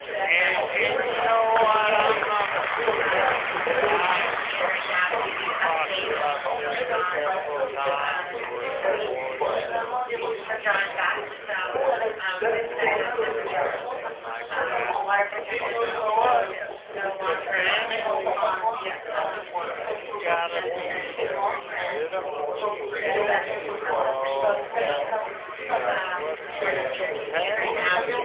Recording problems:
phone-call audio; poor line; nothing above 3 kHz
thin; very; fading below 450 Hz
wrong speed, natural pitch; too slow; 0.5 times normal speed
chatter from many people; very loud; throughout; 2 dB above the speech

